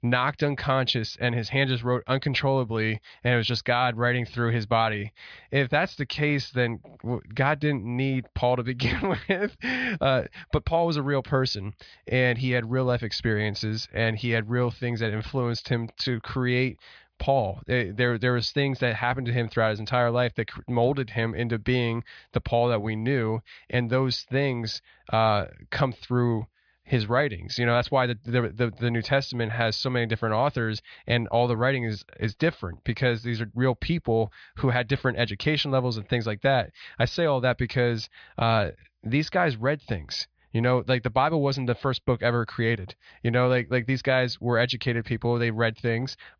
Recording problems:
high frequencies cut off; noticeable; nothing above 5.5 kHz

